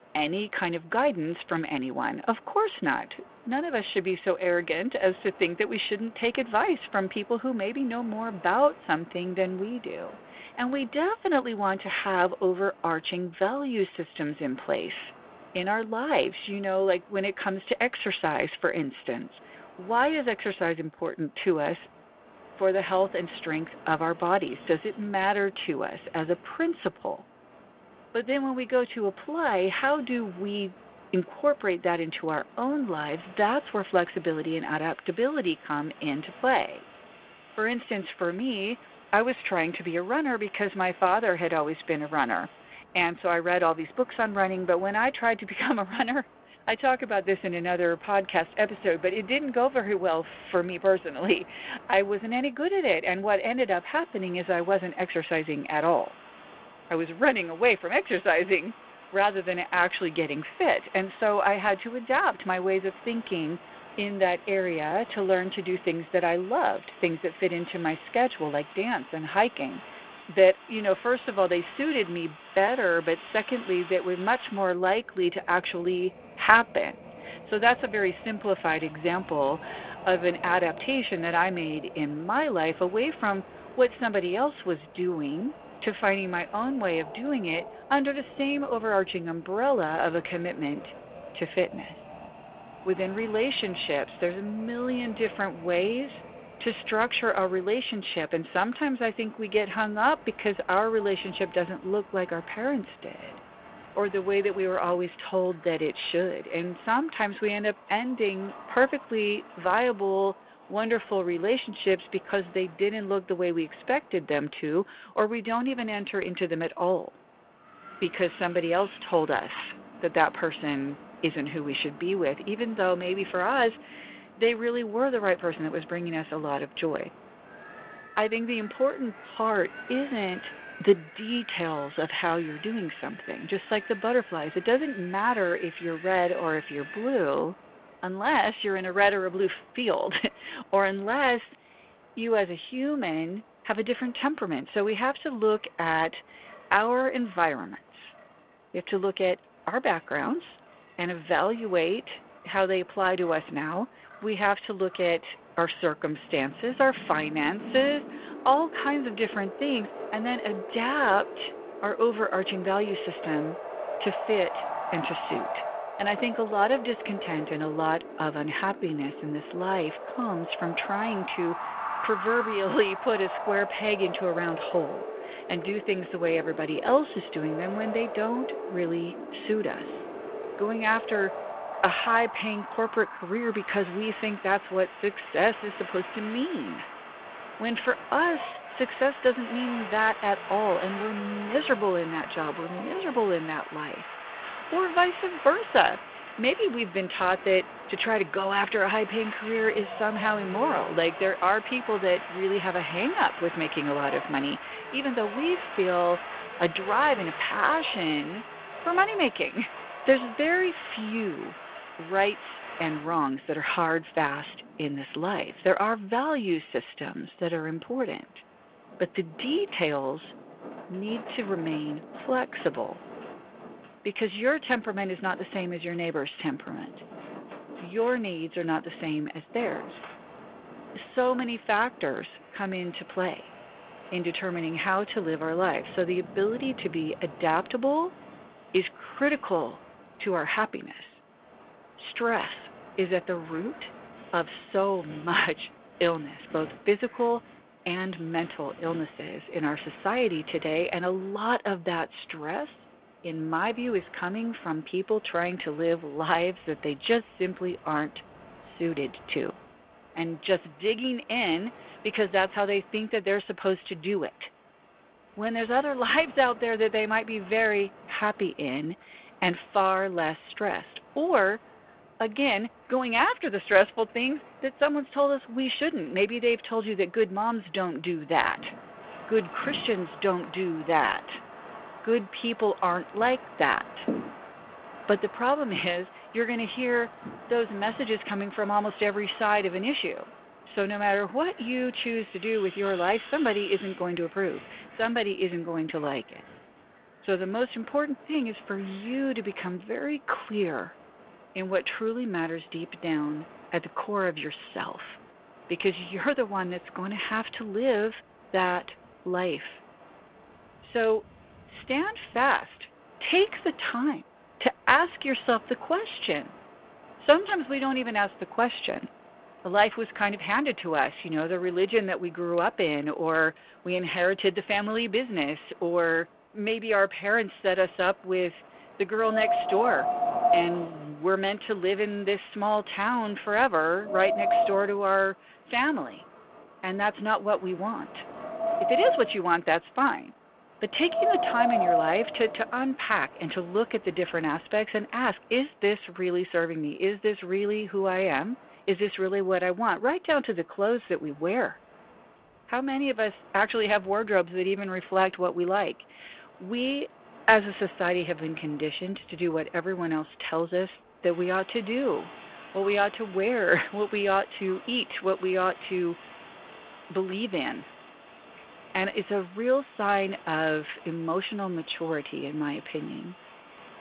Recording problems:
phone-call audio
wind in the background; noticeable; throughout; 10 dB below the speech

